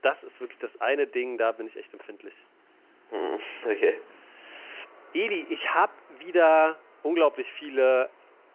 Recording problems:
phone-call audio
traffic noise; faint; throughout; 30 dB below the speech

